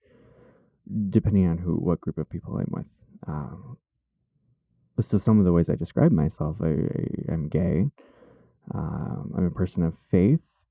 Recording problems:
muffled; very; fading above 1.5 kHz
high frequencies cut off; severe; nothing above 4 kHz

